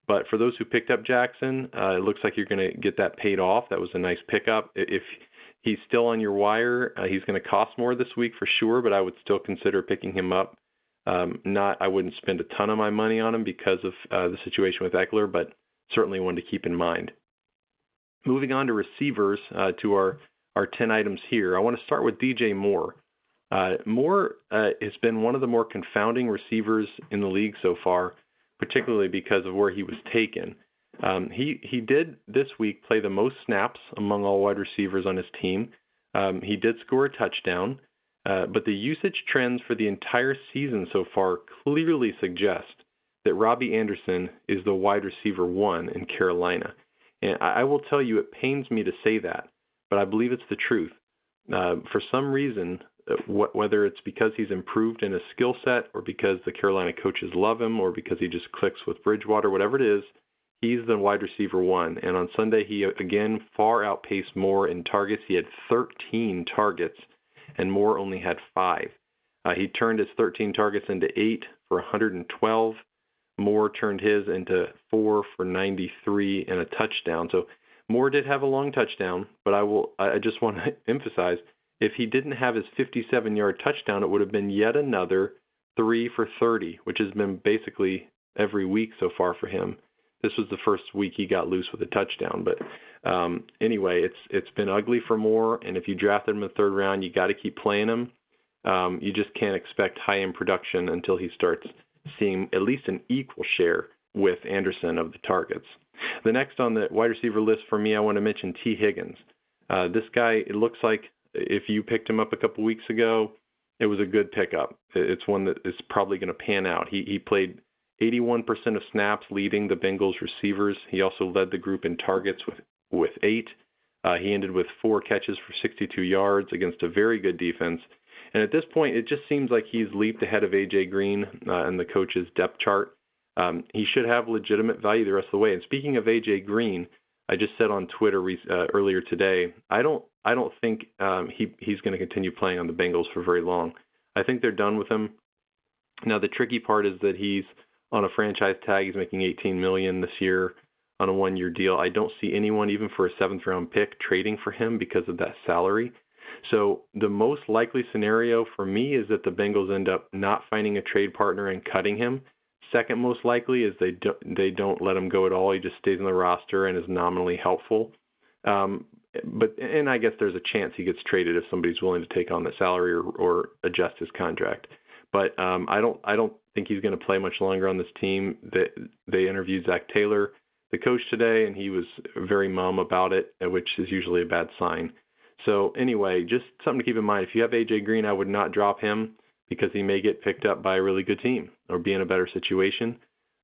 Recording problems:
phone-call audio; nothing above 3.5 kHz

